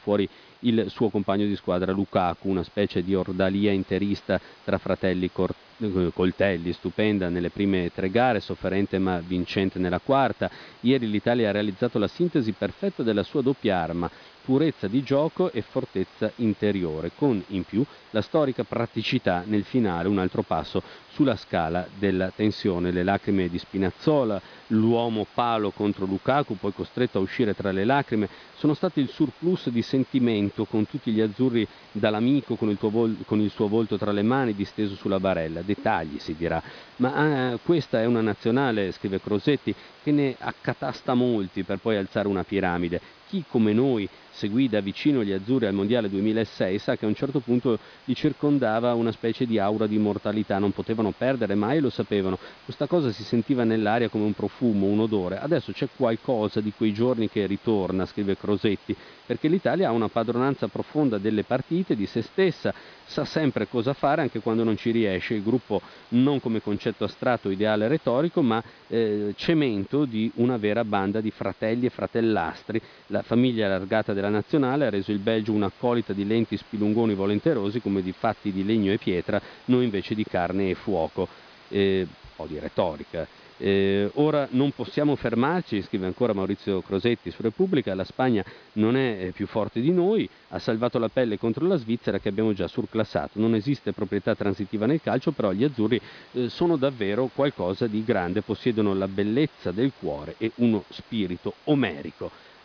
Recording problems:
high frequencies cut off; noticeable; nothing above 5.5 kHz
hiss; faint; throughout; 25 dB below the speech

